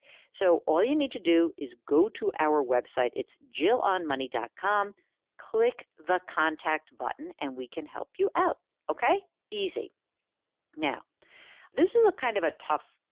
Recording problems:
phone-call audio; poor line; nothing above 3.5 kHz

